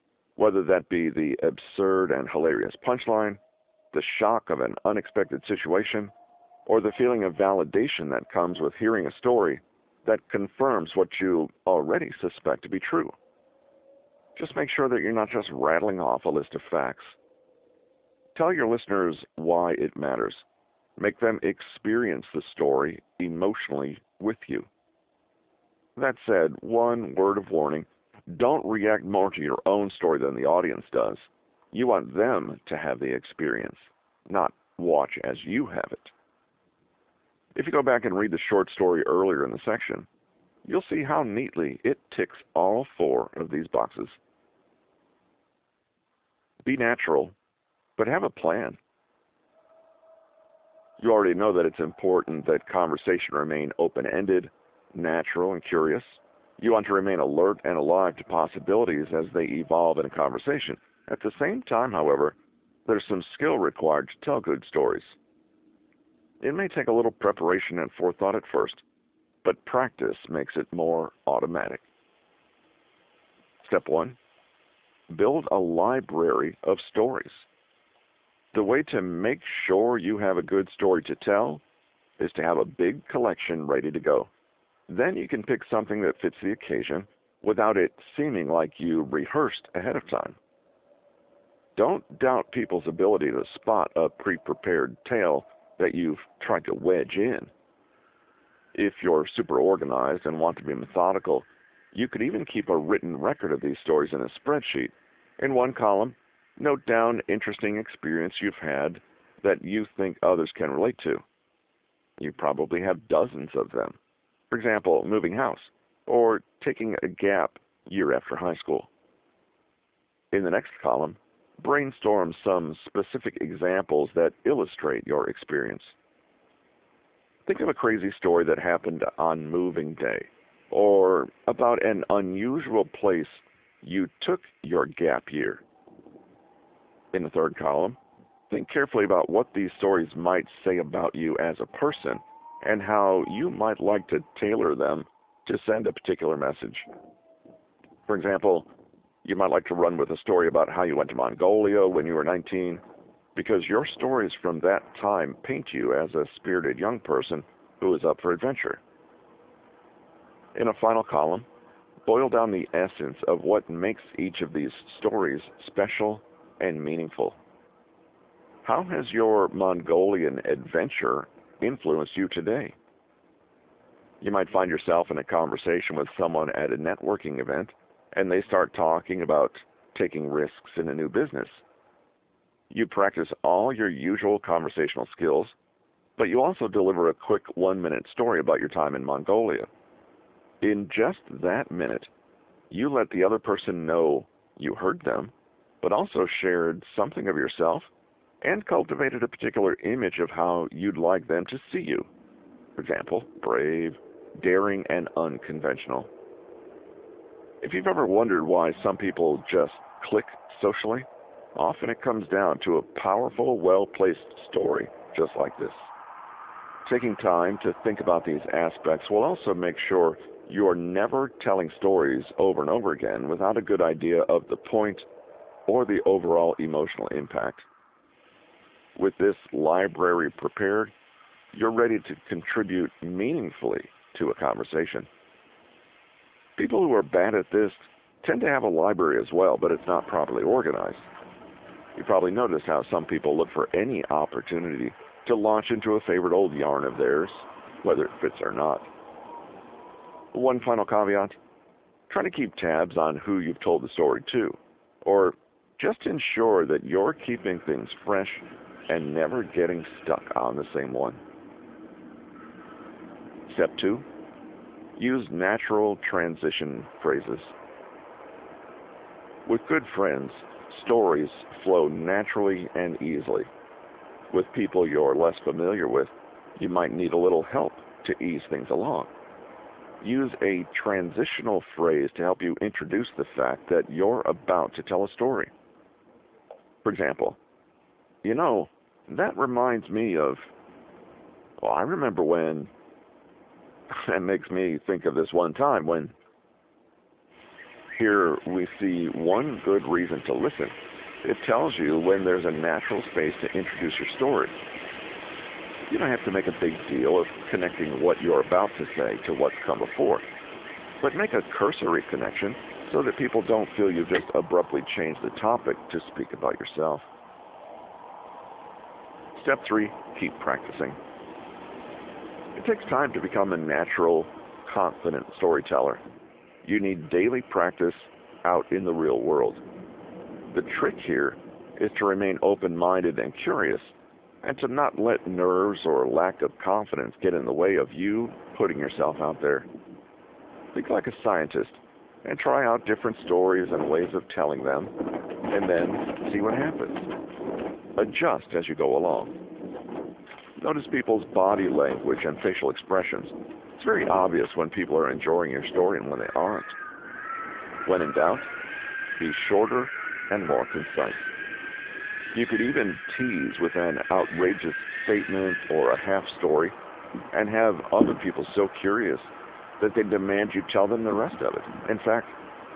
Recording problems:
phone-call audio
wind in the background; noticeable; throughout; 15 dB below the speech

